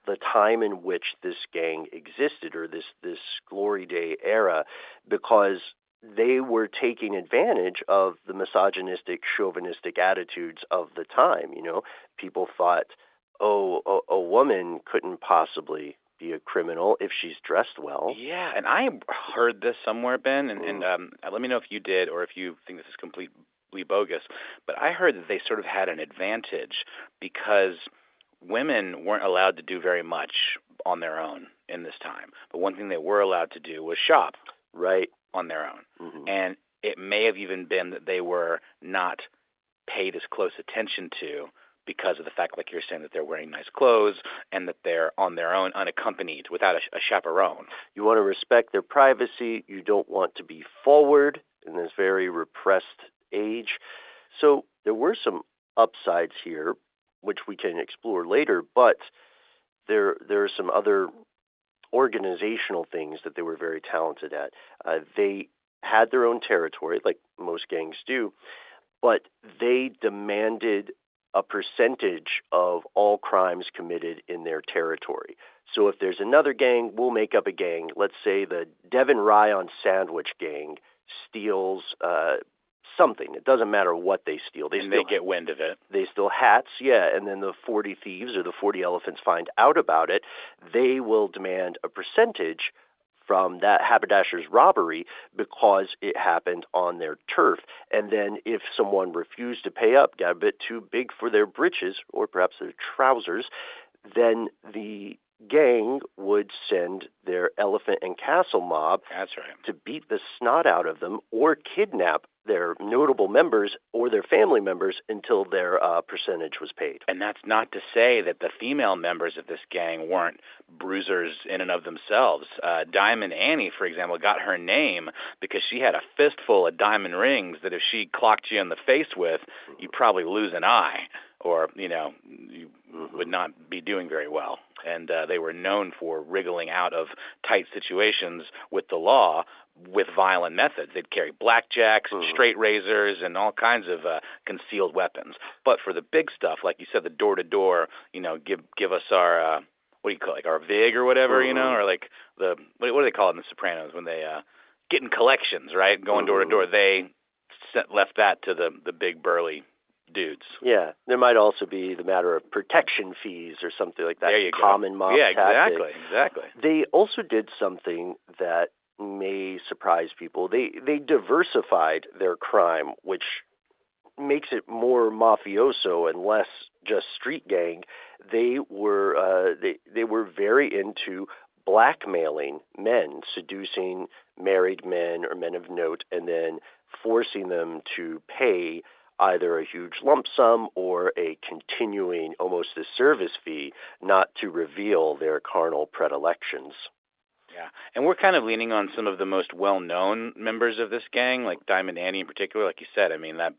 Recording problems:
phone-call audio

